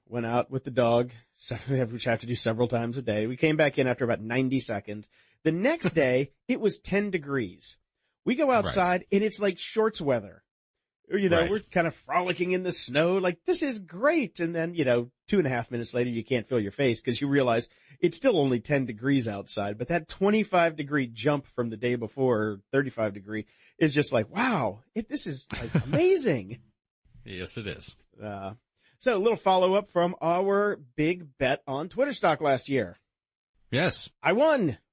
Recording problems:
high frequencies cut off; severe; nothing above 4 kHz
garbled, watery; slightly

